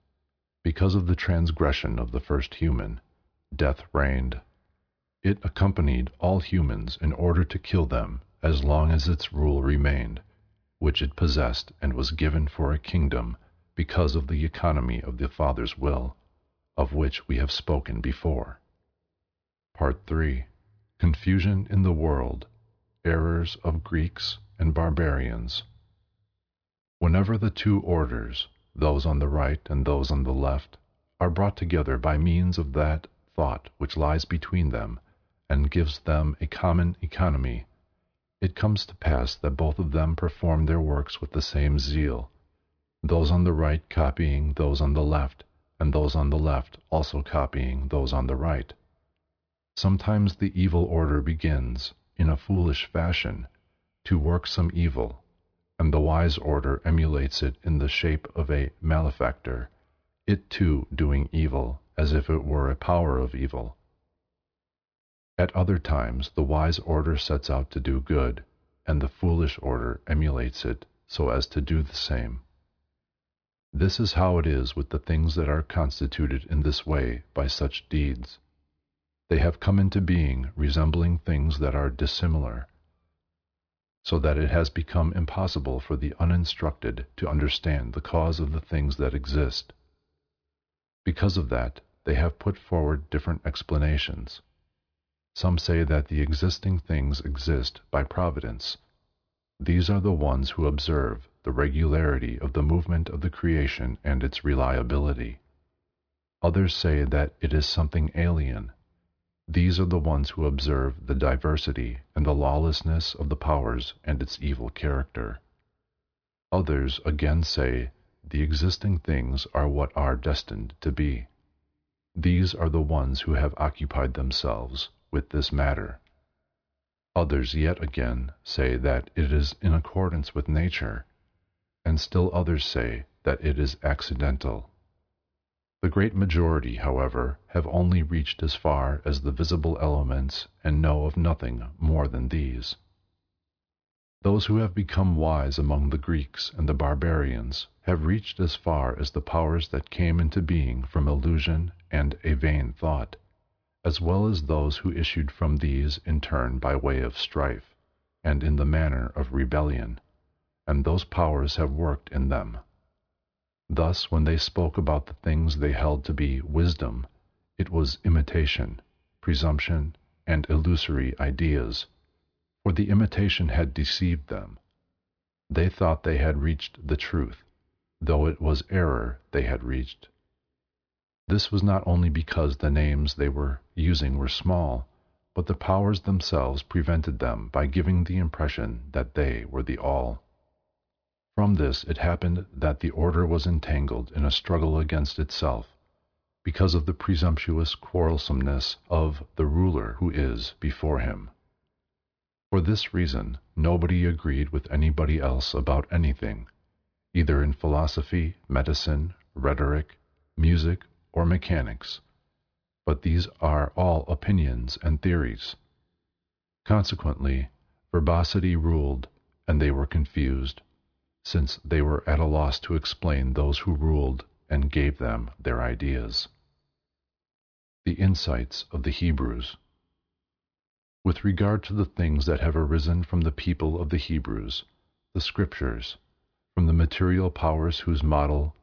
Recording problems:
high frequencies cut off; noticeable; nothing above 5.5 kHz

